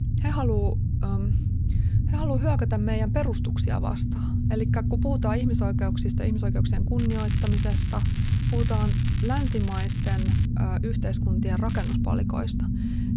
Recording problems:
high frequencies cut off; severe; nothing above 4 kHz
low rumble; loud; throughout; 3 dB below the speech
crackling; noticeable; from 7 to 10 s and at 12 s; 10 dB below the speech

